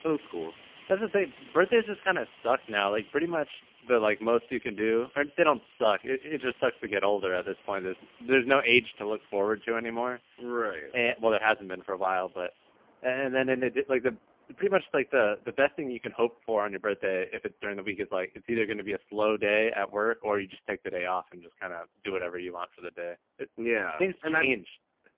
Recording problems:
phone-call audio; poor line; nothing above 3 kHz
traffic noise; faint; throughout; 25 dB below the speech

